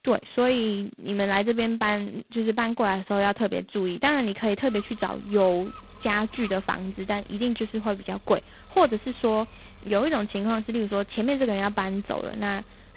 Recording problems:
phone-call audio; poor line; nothing above 4 kHz
animal sounds; faint; throughout; 25 dB below the speech

